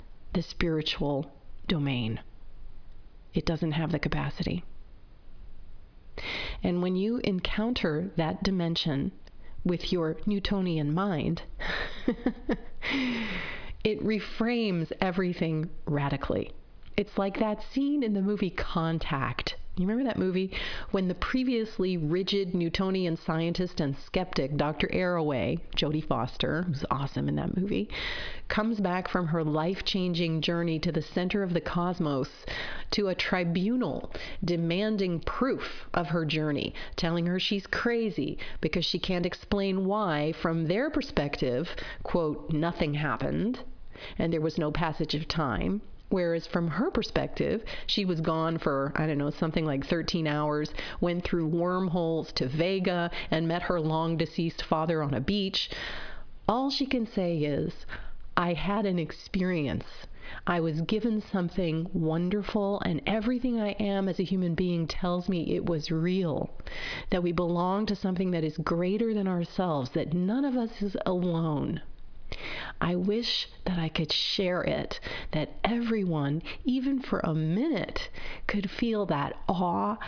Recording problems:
squashed, flat; heavily
high frequencies cut off; noticeable; nothing above 5.5 kHz

